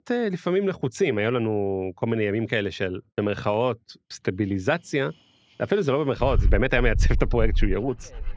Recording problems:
high frequencies cut off; noticeable; nothing above 8 kHz
muffled; very slightly; fading above 3.5 kHz
animal sounds; loud; from 4.5 s on; 2 dB below the speech

